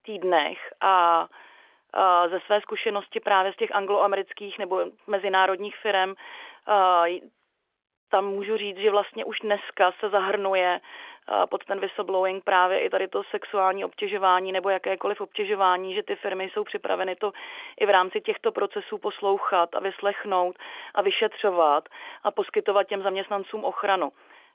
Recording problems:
phone-call audio; nothing above 3.5 kHz

